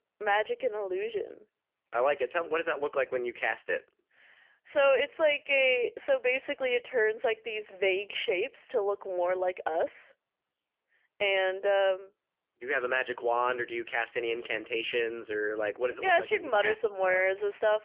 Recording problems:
phone-call audio; poor line; nothing above 3 kHz

